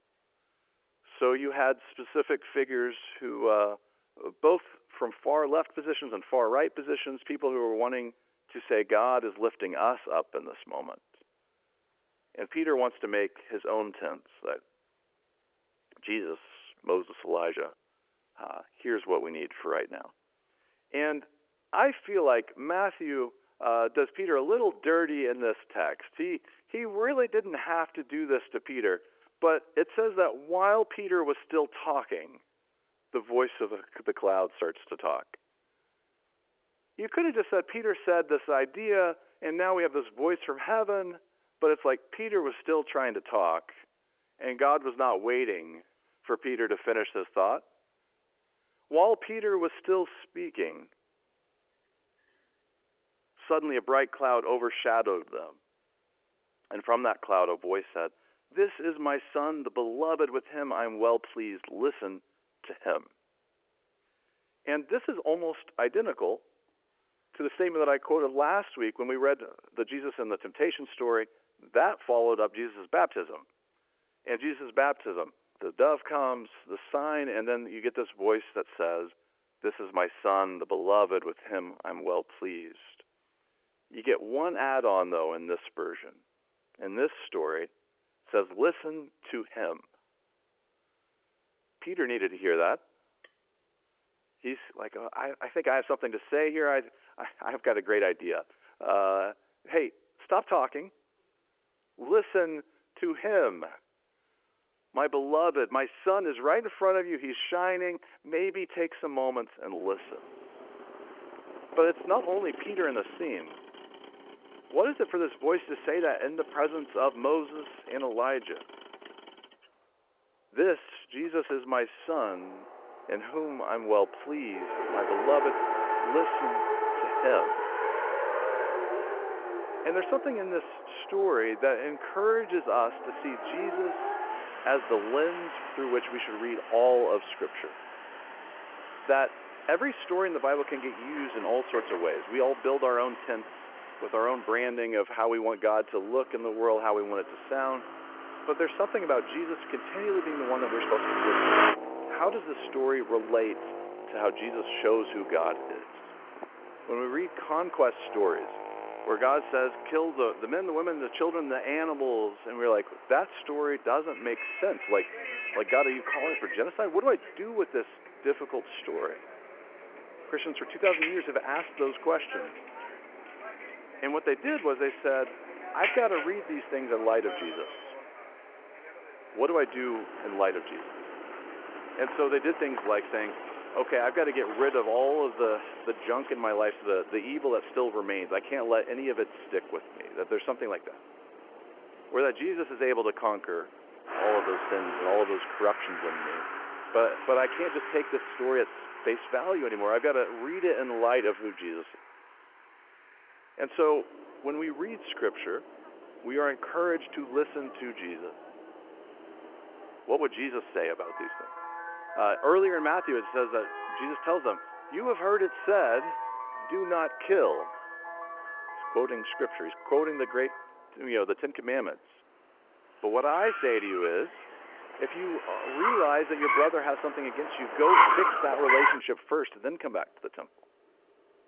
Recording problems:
phone-call audio
traffic noise; loud; from 1:50 on; 6 dB below the speech

